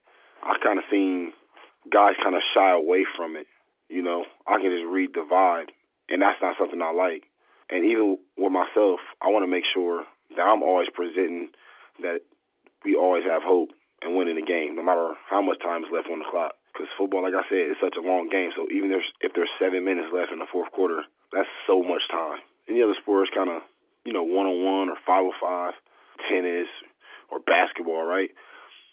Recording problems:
phone-call audio; nothing above 3.5 kHz

